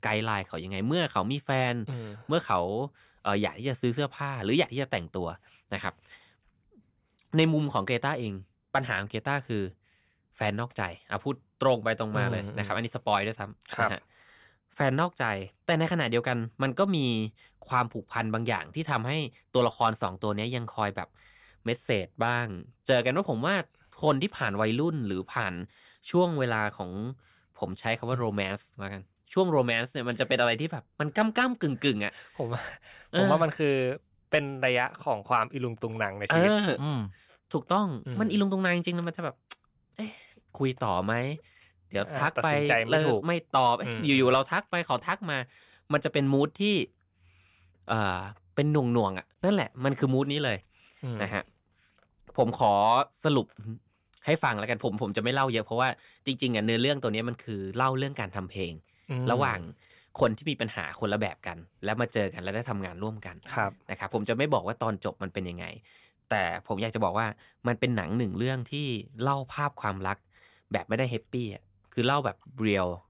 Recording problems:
high frequencies cut off; severe; nothing above 4 kHz

